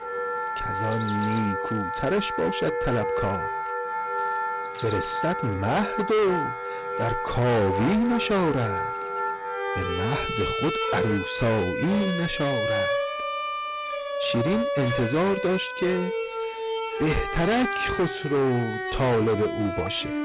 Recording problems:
distortion; heavy; 12% of the sound clipped
high frequencies cut off; severe; nothing above 4 kHz
background music; loud; throughout; 3 dB below the speech
animal sounds; faint; throughout; 25 dB below the speech

